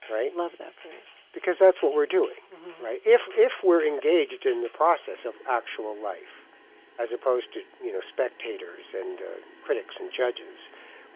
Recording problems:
phone-call audio; nothing above 3.5 kHz
household noises; faint; throughout; 25 dB below the speech

